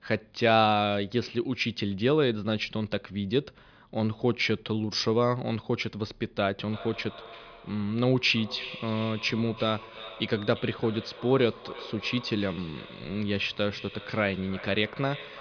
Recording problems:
echo of what is said; noticeable; from 6.5 s on; 340 ms later, 15 dB below the speech
high frequencies cut off; noticeable; nothing above 5.5 kHz

